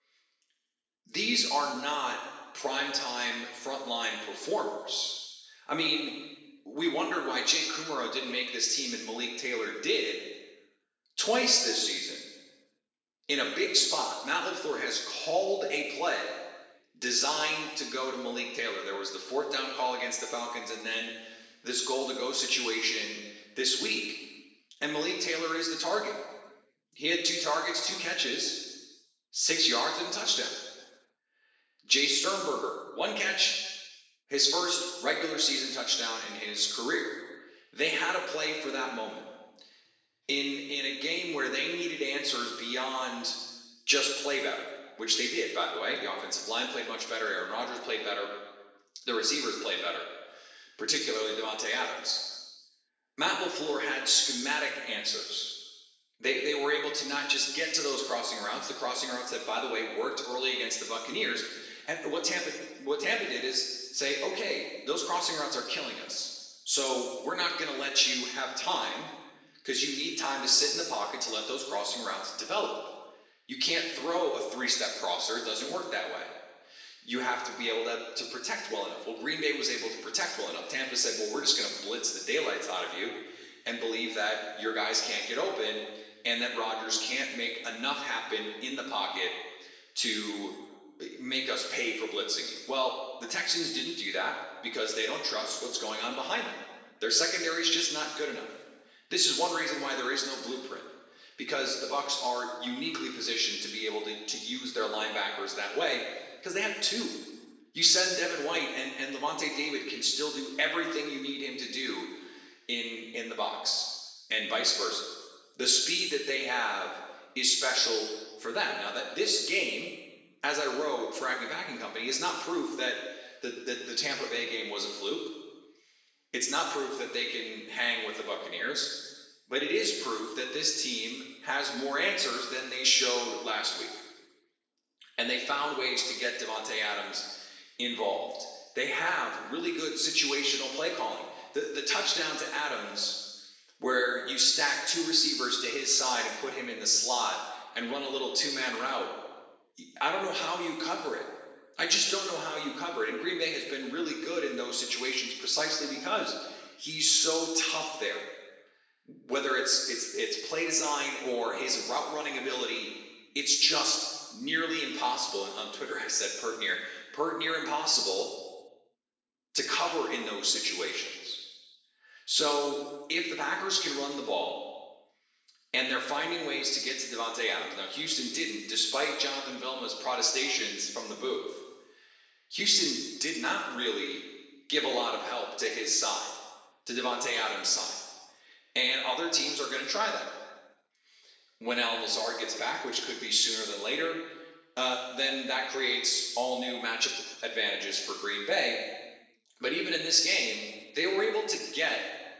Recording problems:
off-mic speech; far
room echo; noticeable; dies away in 1.2 s
thin; somewhat; fading below 300 Hz
high frequencies cut off; noticeable; nothing above 8 kHz

